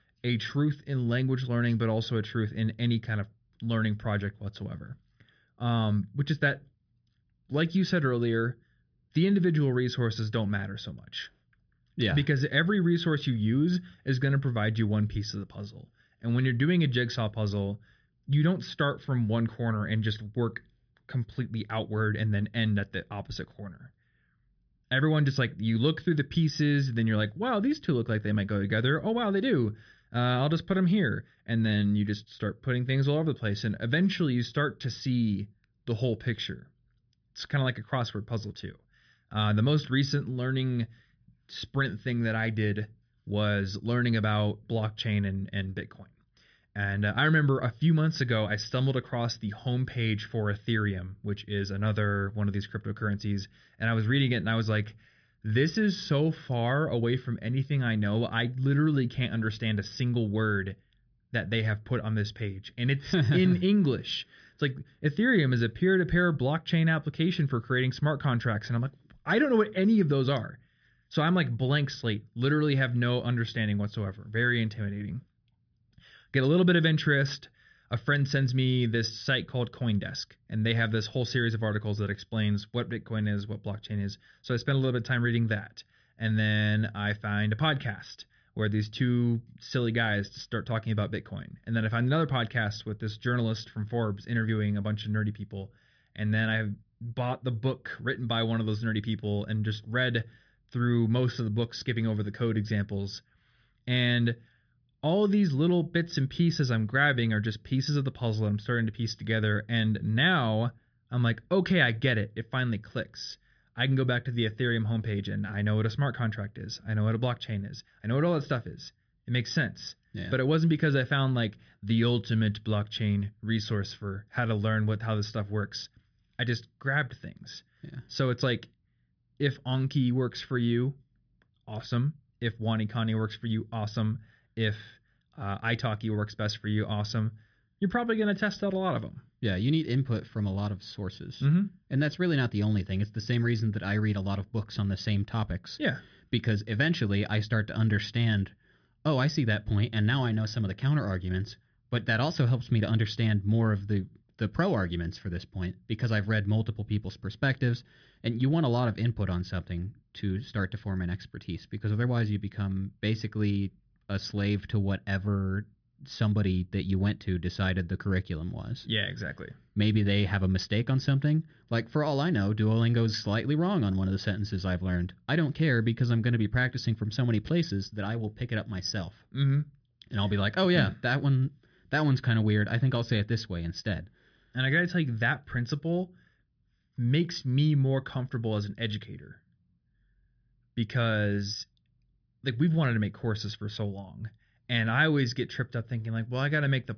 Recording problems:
high frequencies cut off; noticeable; nothing above 5.5 kHz

